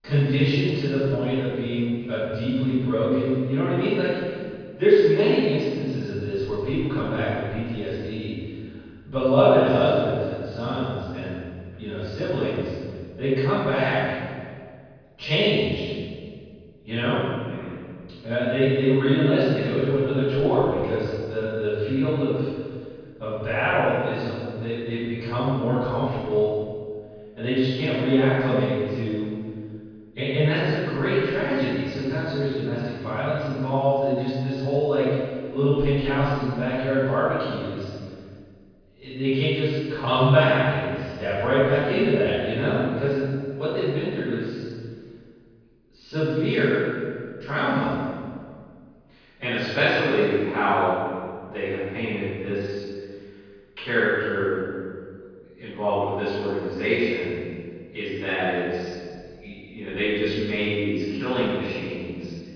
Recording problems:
room echo; strong; dies away in 1.8 s
off-mic speech; far
high frequencies cut off; noticeable; nothing above 5.5 kHz

